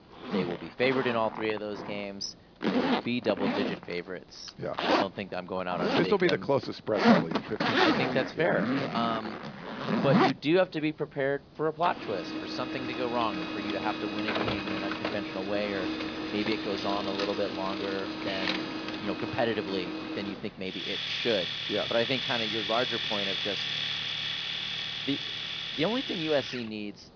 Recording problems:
high frequencies cut off; noticeable; nothing above 5.5 kHz
household noises; very loud; throughout; 1 dB above the speech
hiss; faint; throughout; 25 dB below the speech

